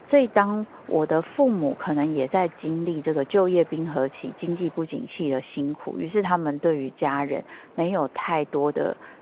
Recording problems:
phone-call audio
wind in the background; faint; throughout; 25 dB below the speech

